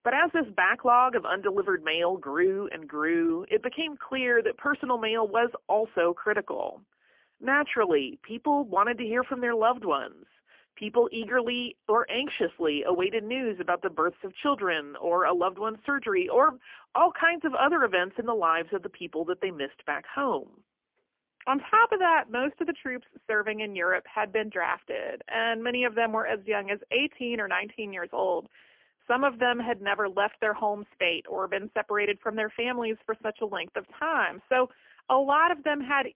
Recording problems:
phone-call audio; poor line; nothing above 3 kHz

